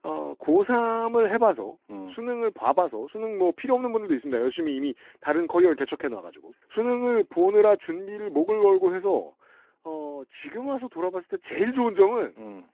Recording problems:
phone-call audio

